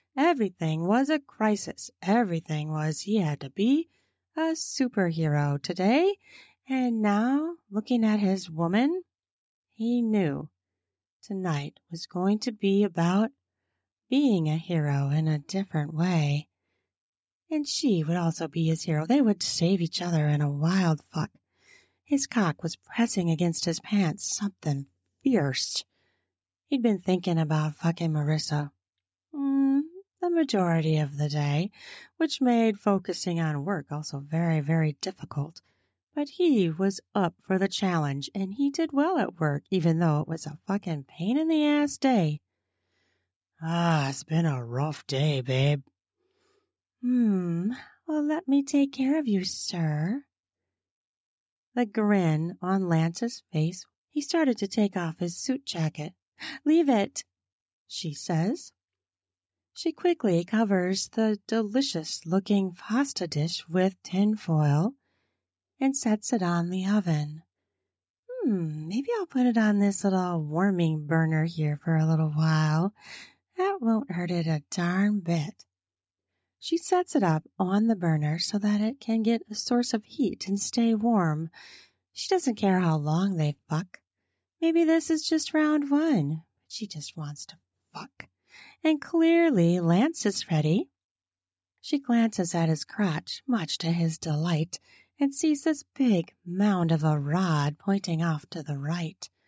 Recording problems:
high frequencies cut off; noticeable; nothing above 8 kHz

